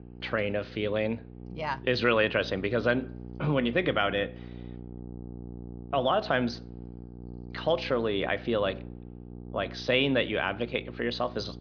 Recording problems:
high frequencies cut off; noticeable; nothing above 5.5 kHz
electrical hum; faint; throughout; 60 Hz, 20 dB below the speech

